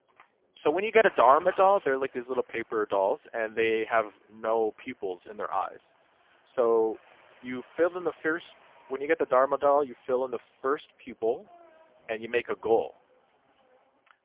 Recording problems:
phone-call audio; poor line; nothing above 3.5 kHz
traffic noise; faint; throughout; 25 dB below the speech

